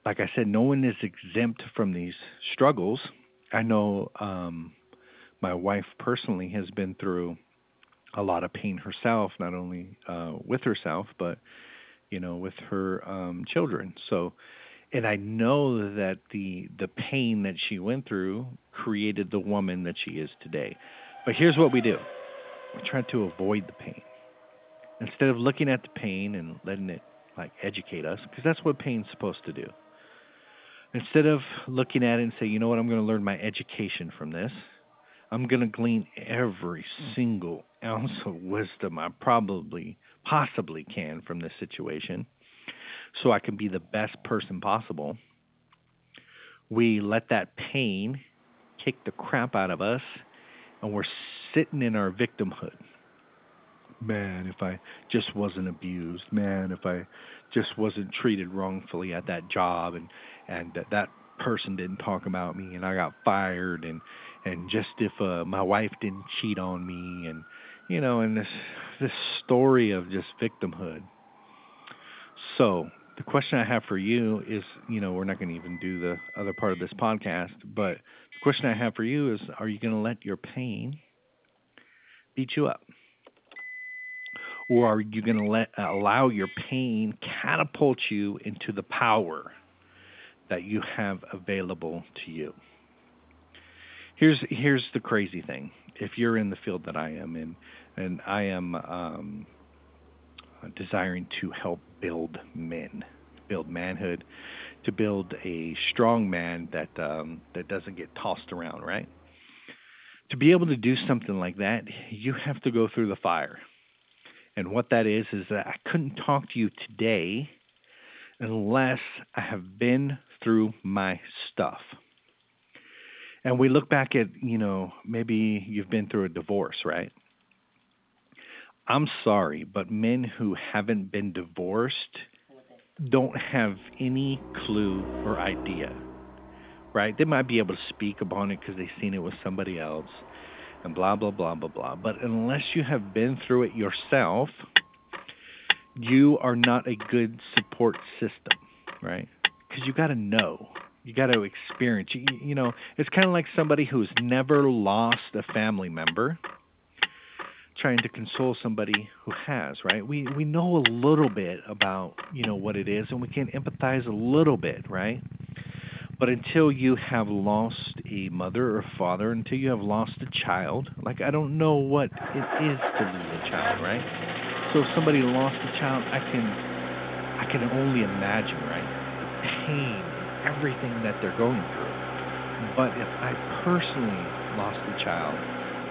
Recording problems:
phone-call audio; nothing above 3.5 kHz
traffic noise; loud; throughout; 5 dB below the speech

